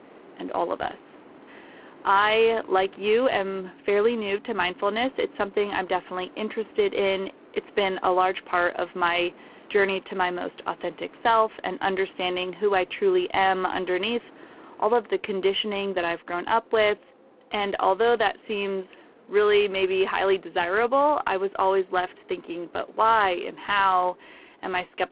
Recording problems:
phone-call audio; poor line
wind in the background; faint; throughout; 25 dB below the speech

